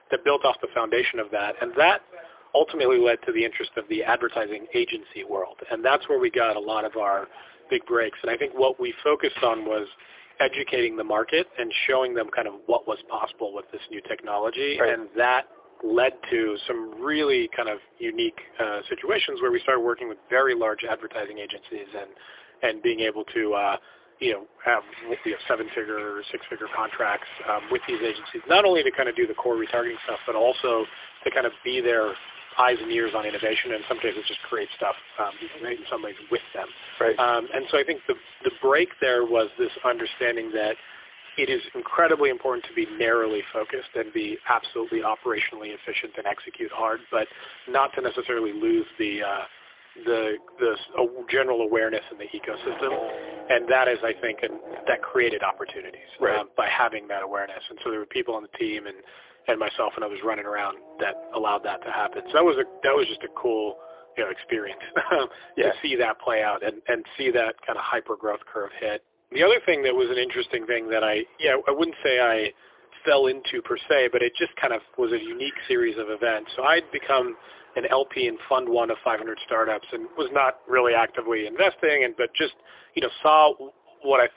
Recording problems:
phone-call audio; poor line; nothing above 3.5 kHz
traffic noise; noticeable; throughout; 20 dB below the speech

